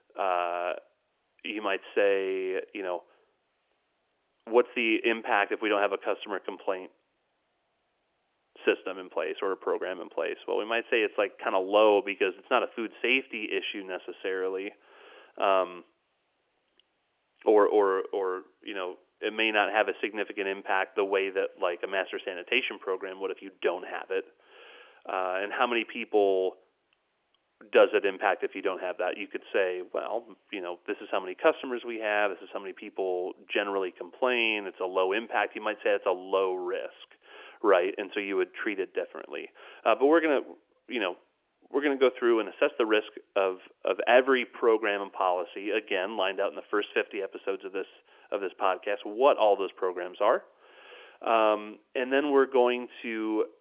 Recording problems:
phone-call audio; nothing above 3 kHz

